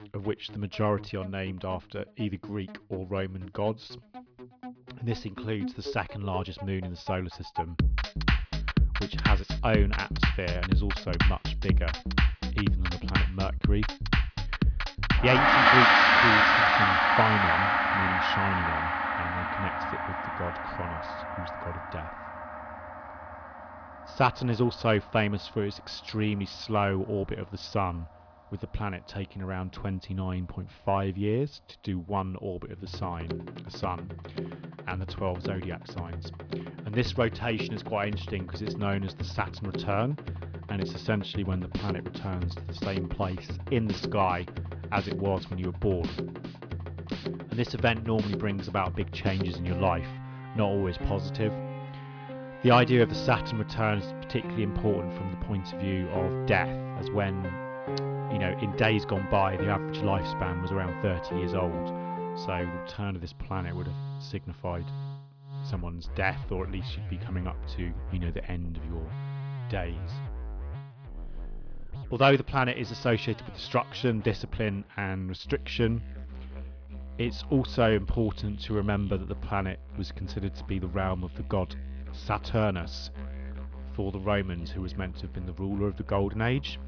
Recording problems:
high frequencies cut off; noticeable; nothing above 5.5 kHz
background music; very loud; throughout; as loud as the speech

